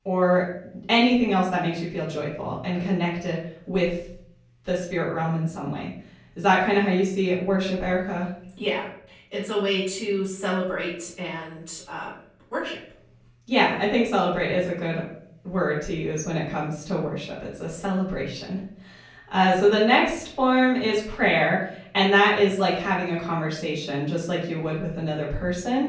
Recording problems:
off-mic speech; far
room echo; noticeable; dies away in 0.5 s
high frequencies cut off; noticeable; nothing above 8 kHz

